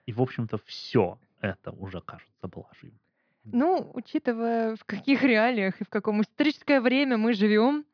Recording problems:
high frequencies cut off; noticeable; nothing above 5.5 kHz

